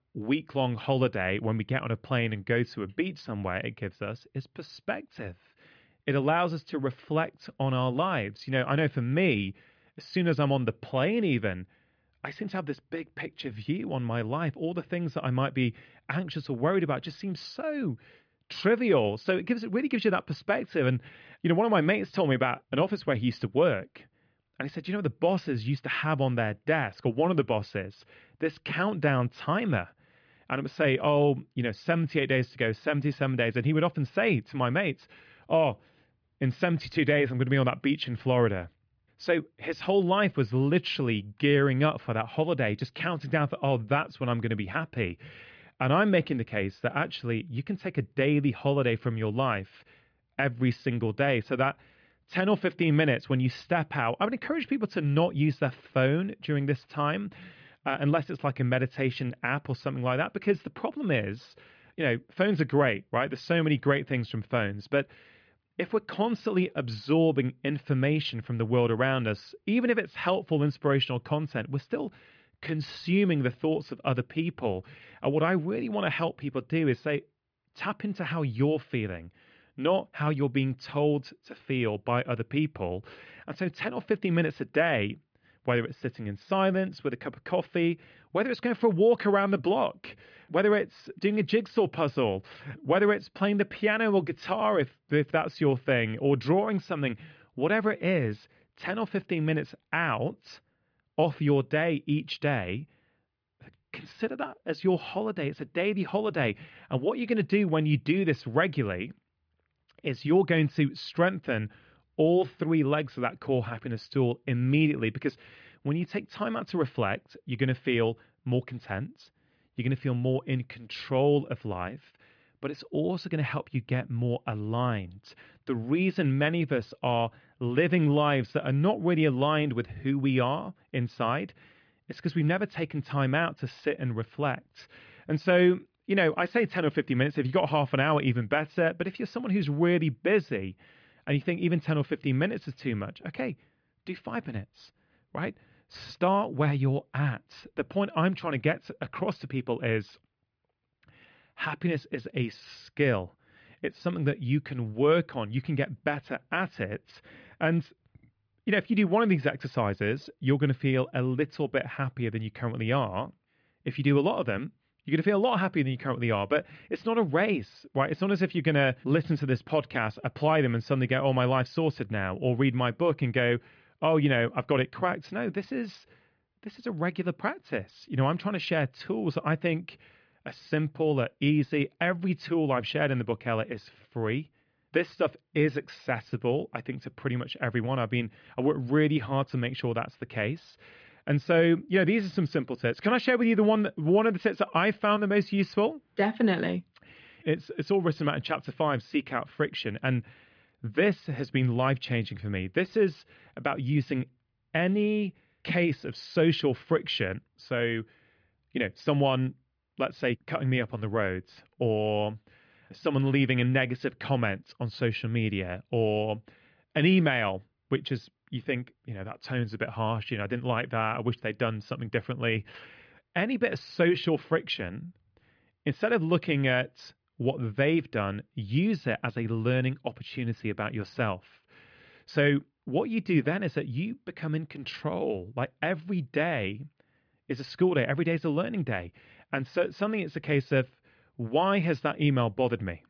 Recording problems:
high frequencies cut off; noticeable; nothing above 5.5 kHz
muffled; very slightly; fading above 3 kHz

